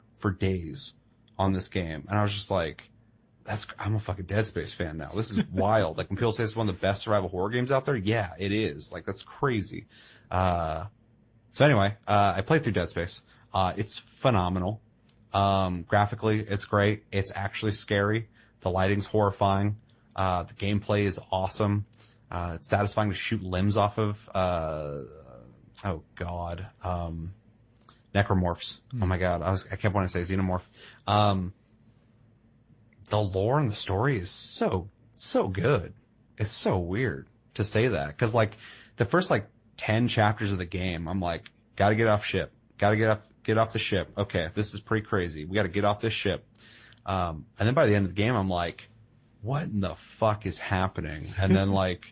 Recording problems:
high frequencies cut off; severe; nothing above 4 kHz
garbled, watery; slightly

